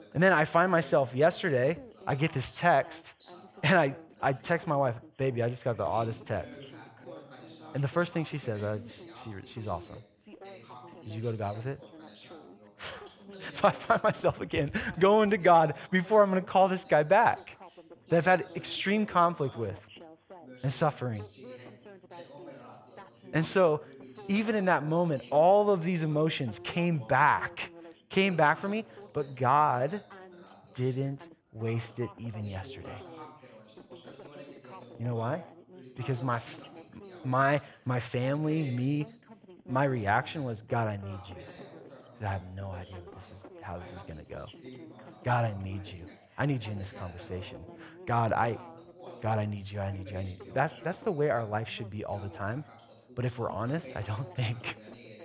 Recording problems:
high frequencies cut off; severe; nothing above 4 kHz
background chatter; faint; throughout; 2 voices, 20 dB below the speech

